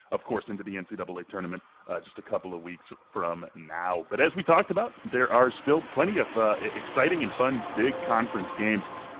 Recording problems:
phone-call audio; poor line
traffic noise; noticeable; throughout; 10 dB below the speech

